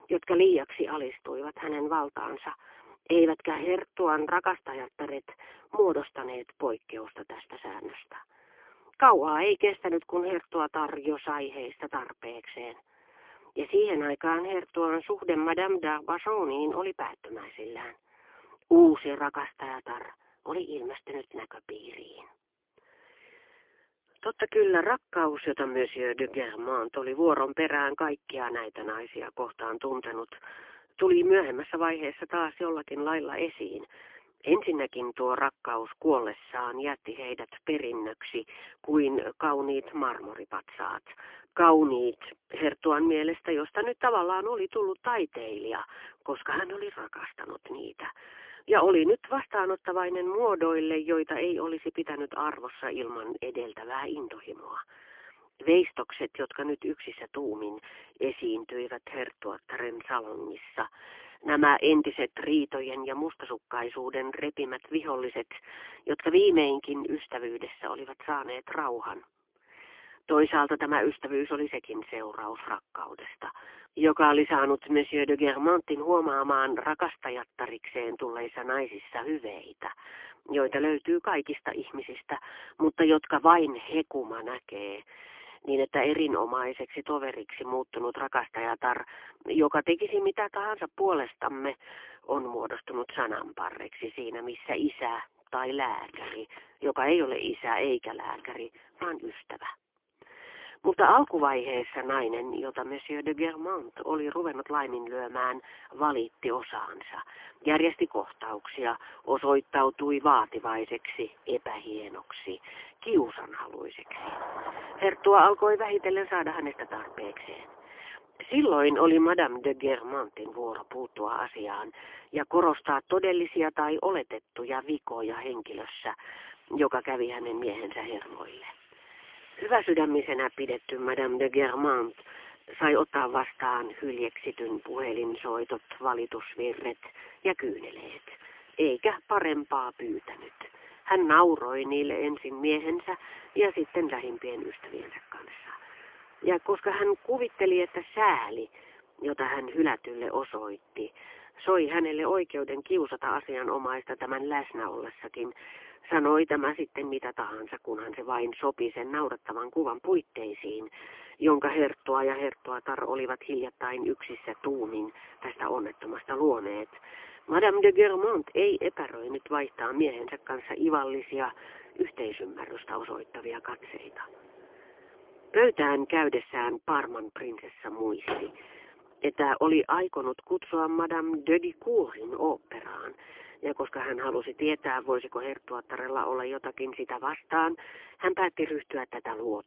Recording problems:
phone-call audio; poor line; nothing above 3.5 kHz
traffic noise; faint; from 1:36 on; 25 dB below the speech

